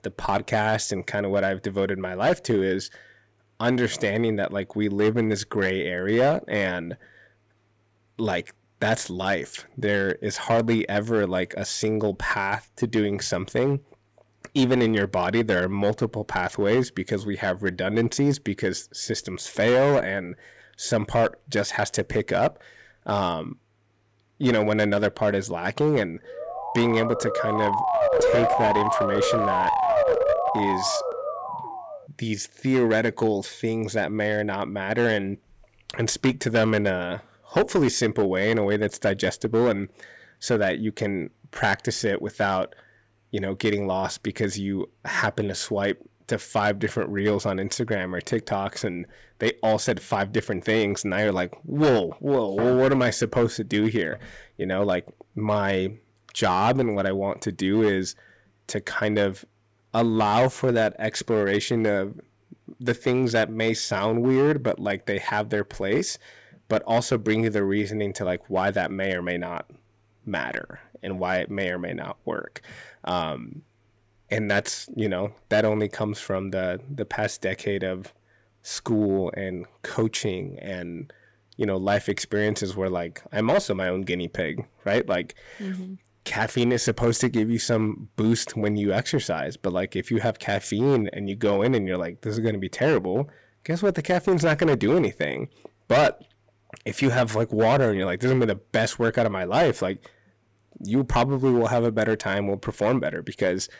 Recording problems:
high frequencies cut off; noticeable; nothing above 8 kHz
distortion; slight; 4% of the sound clipped
siren; loud; from 26 to 32 s; peak 5 dB above the speech

